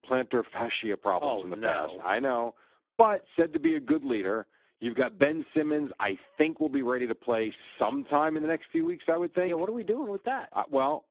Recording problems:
phone-call audio; poor line

